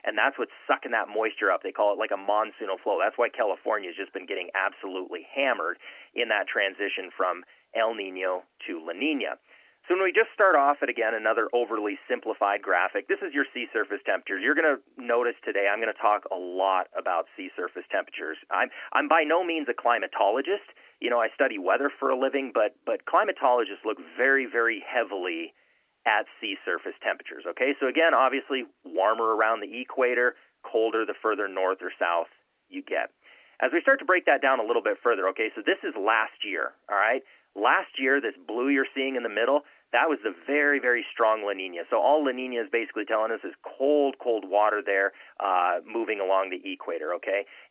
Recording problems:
phone-call audio

